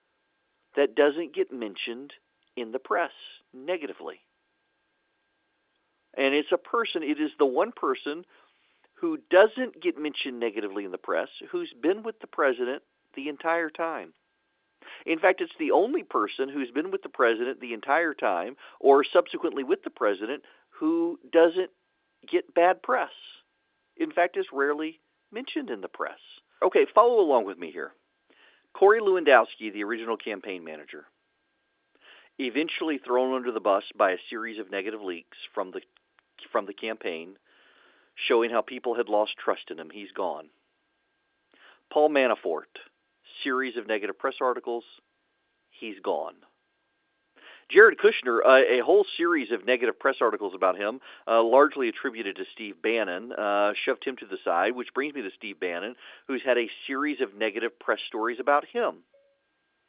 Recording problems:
phone-call audio

